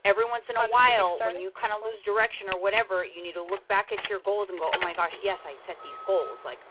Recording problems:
phone-call audio; poor line
traffic noise; loud; throughout; 8 dB below the speech

